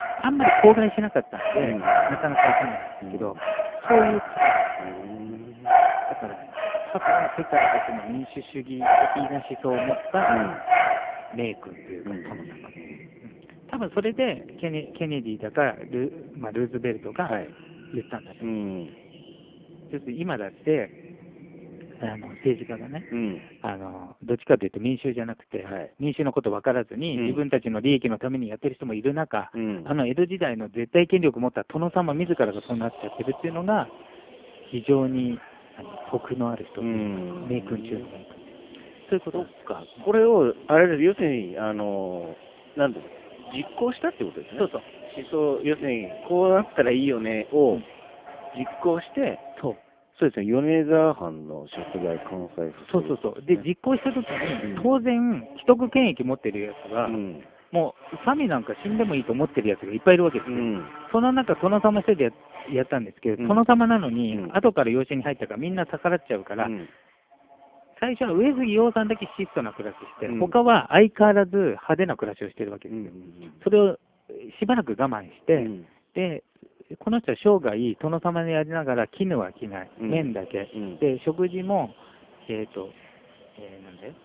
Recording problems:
phone-call audio; poor line
animal sounds; loud; throughout; 1 dB below the speech

